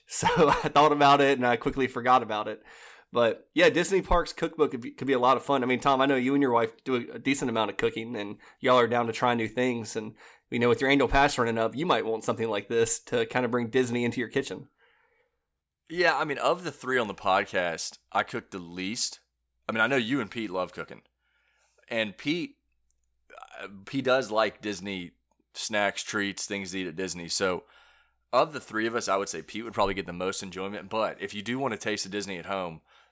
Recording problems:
high frequencies cut off; noticeable; nothing above 8 kHz

